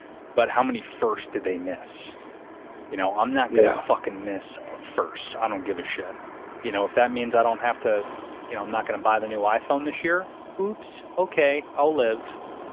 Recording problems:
phone-call audio; nothing above 3.5 kHz
traffic noise; noticeable; throughout; 15 dB below the speech

